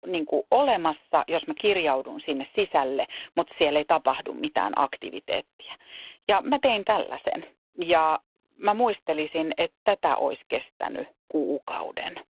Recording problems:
phone-call audio; poor line

